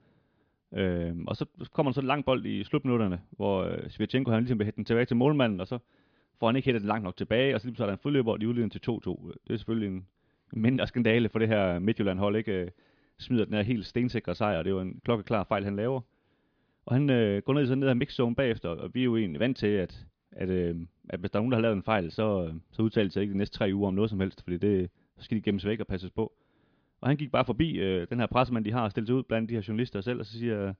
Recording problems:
high frequencies cut off; noticeable; nothing above 5.5 kHz

